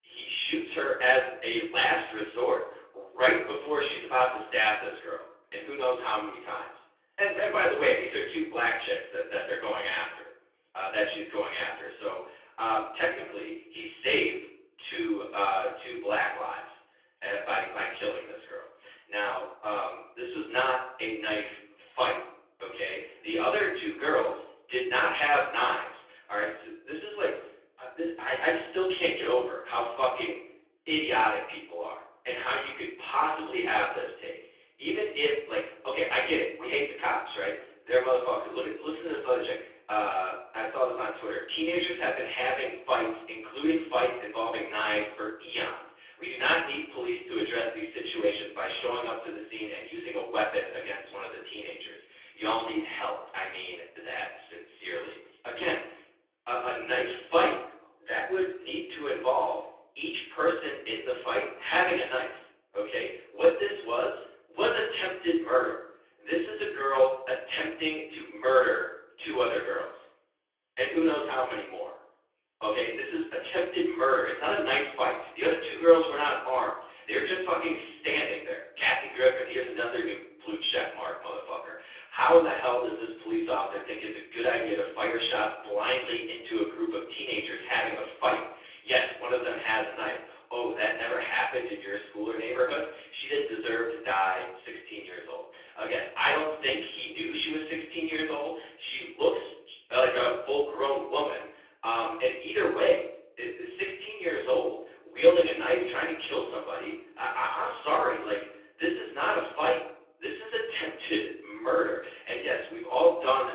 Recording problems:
off-mic speech; far
thin; very; fading below 300 Hz
room echo; noticeable; dies away in 0.7 s
phone-call audio; nothing above 3.5 kHz

